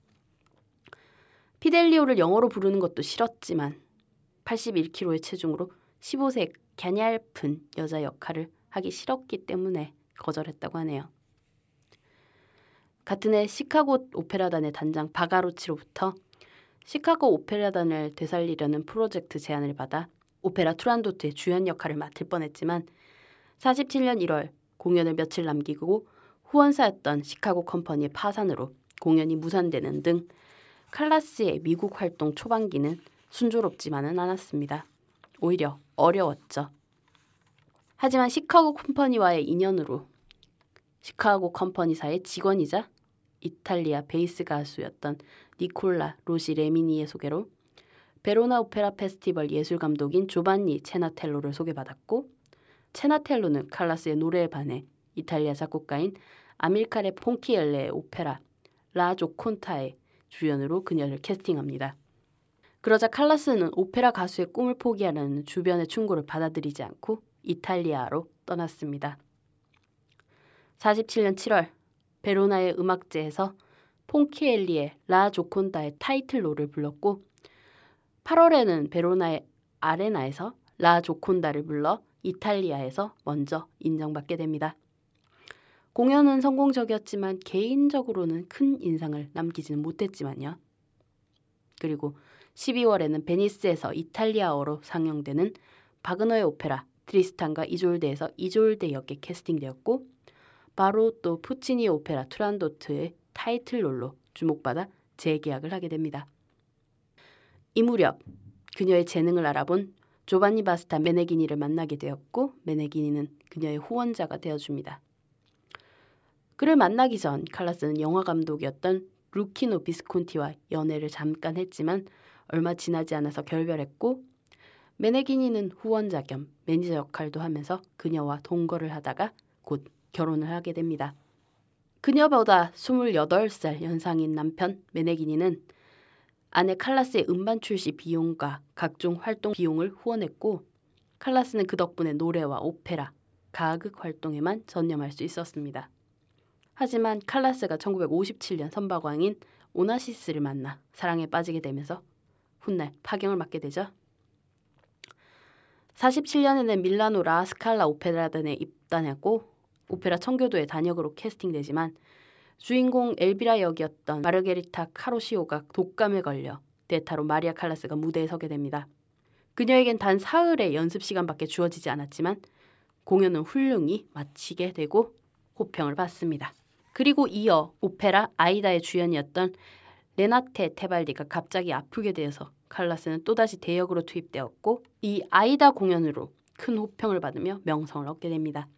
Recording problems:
high frequencies cut off; noticeable; nothing above 8 kHz

